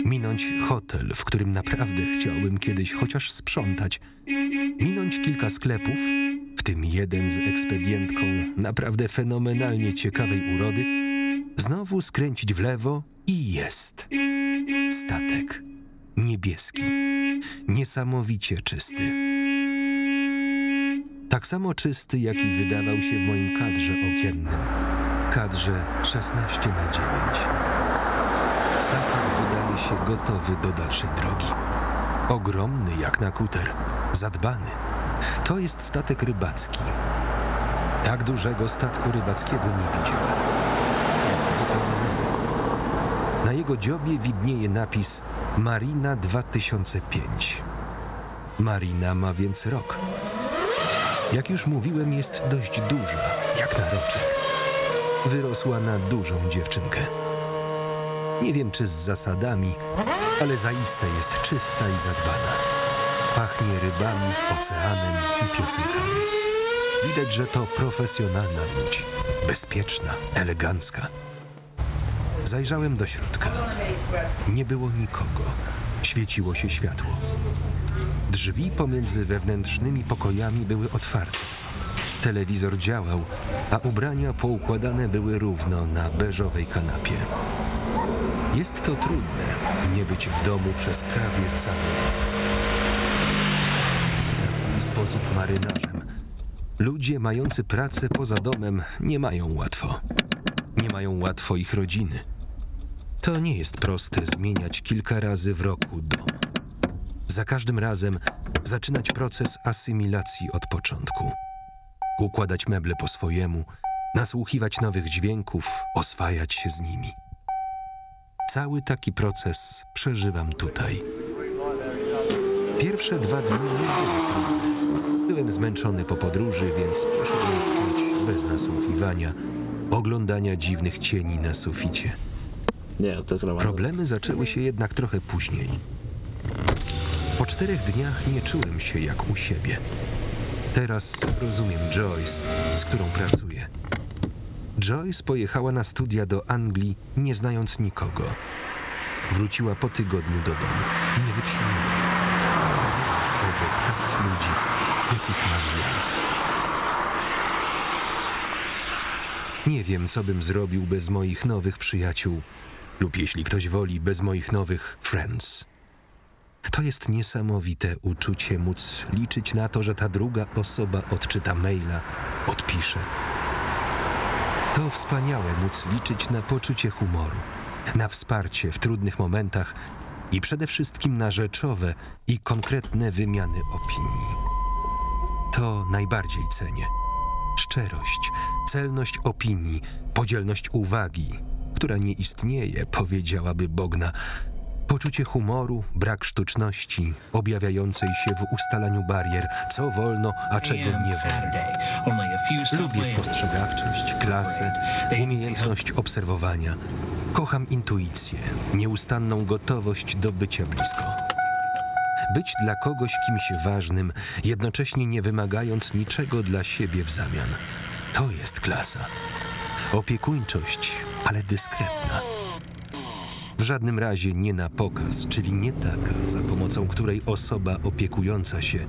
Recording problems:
high frequencies cut off; severe; nothing above 4 kHz
squashed, flat; somewhat, background pumping
traffic noise; loud; throughout; 1 dB below the speech

